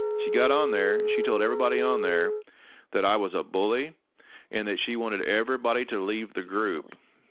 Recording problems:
phone-call audio
background music; loud; throughout; 1 dB below the speech

